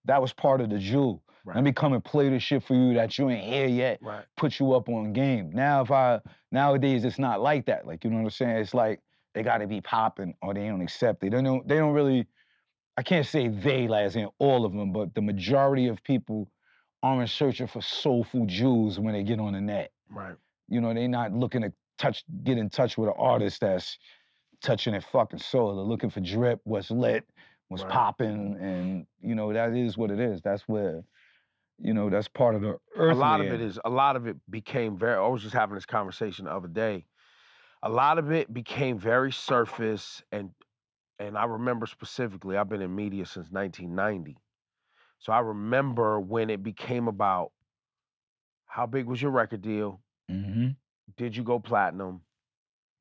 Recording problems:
high frequencies cut off; noticeable; nothing above 8 kHz
muffled; very slightly; fading above 3.5 kHz

